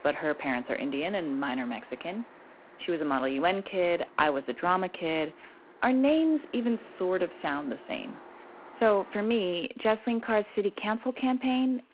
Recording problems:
phone-call audio; poor line
traffic noise; faint; throughout; 20 dB below the speech

